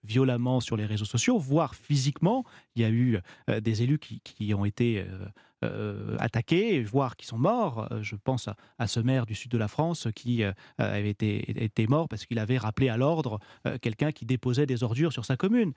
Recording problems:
high frequencies cut off; noticeable; nothing above 8 kHz

